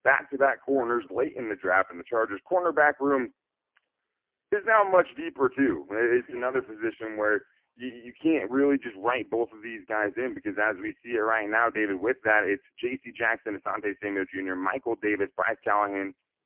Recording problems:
phone-call audio; poor line

